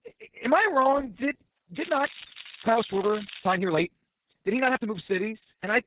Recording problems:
garbled, watery; badly; nothing above 4 kHz
high frequencies cut off; slight
crackling; noticeable; from 2 to 3.5 s; 15 dB below the speech
uneven, jittery; strongly; from 1 to 5 s

